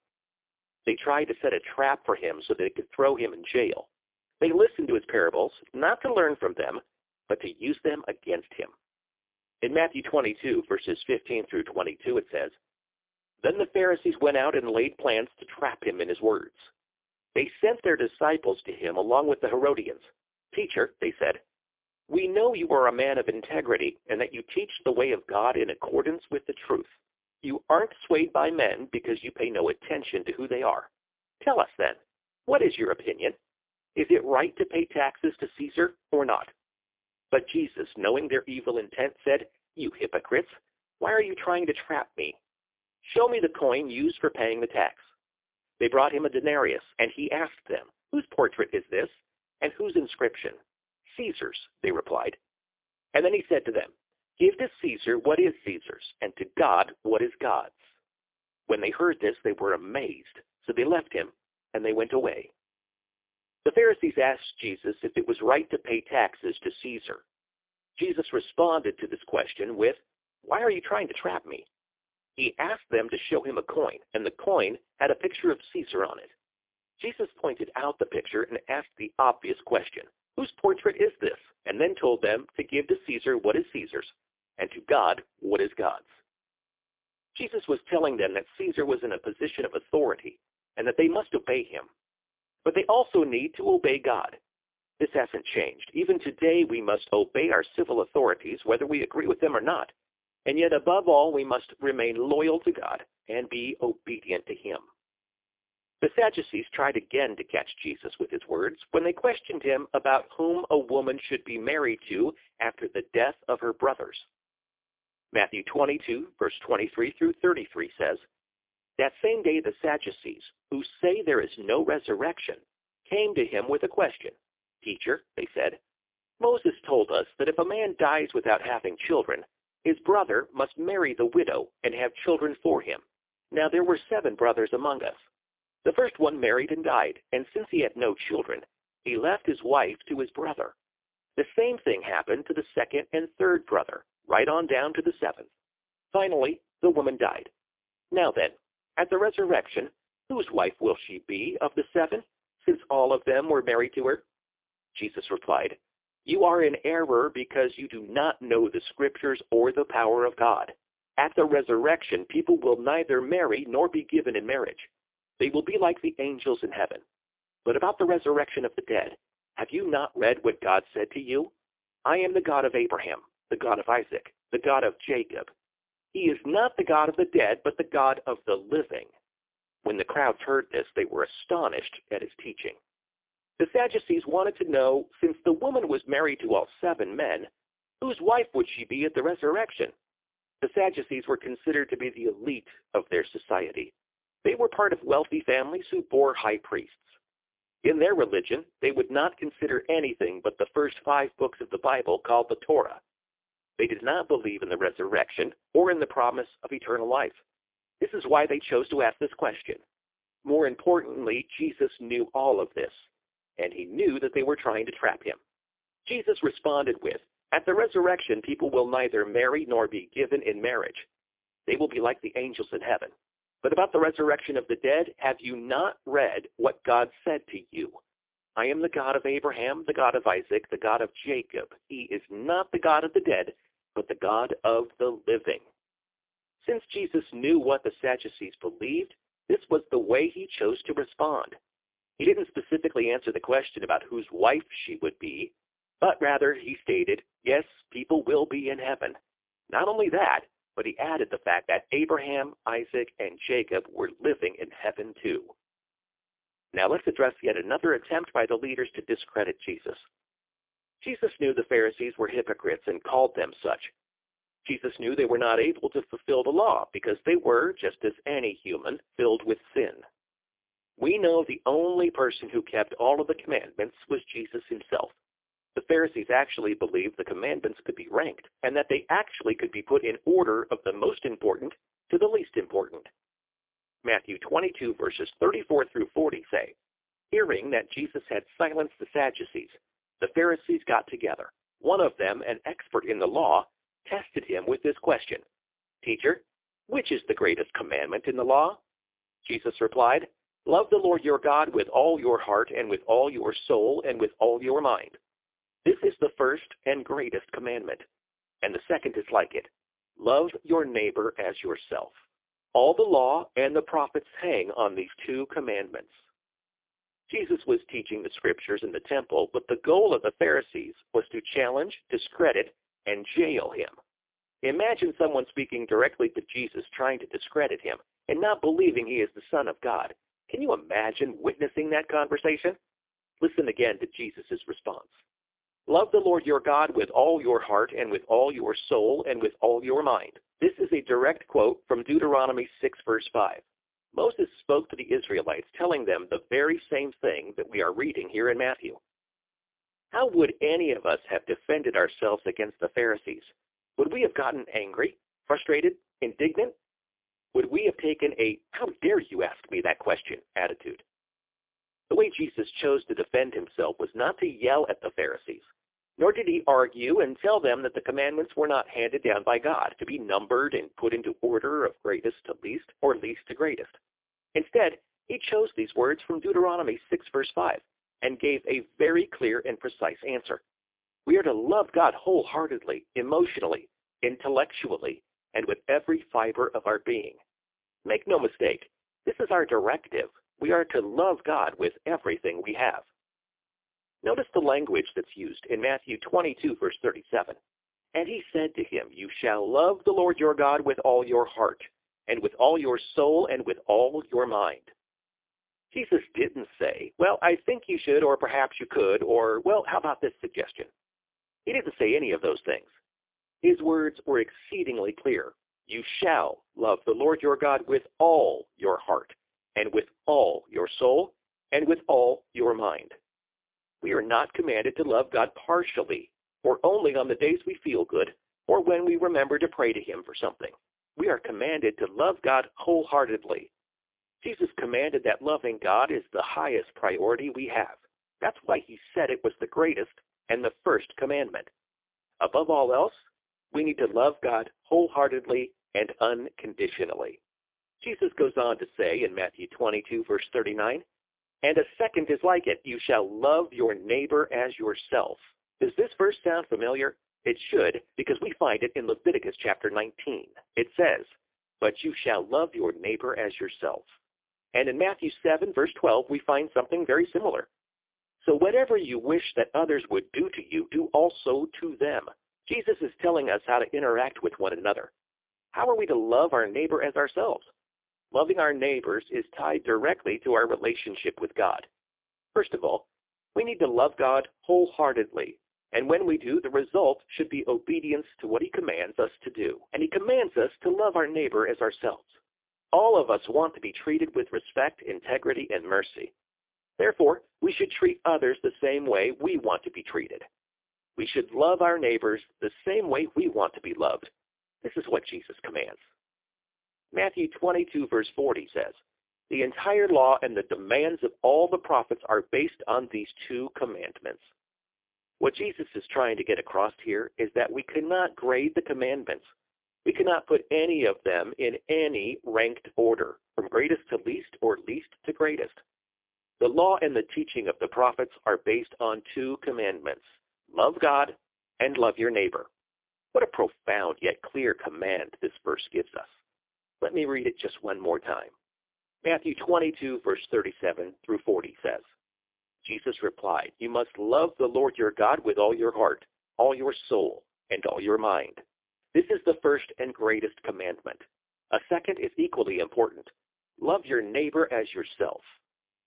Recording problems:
phone-call audio; poor line; nothing above 3.5 kHz

